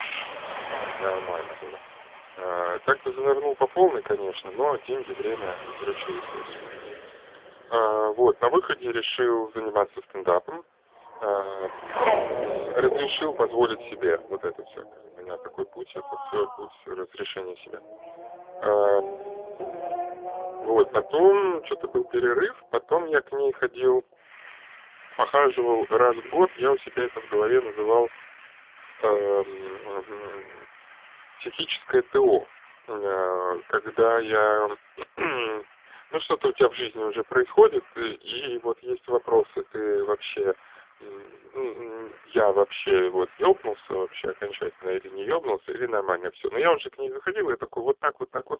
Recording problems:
phone-call audio; poor line; nothing above 3.5 kHz
traffic noise; noticeable; throughout; 10 dB below the speech

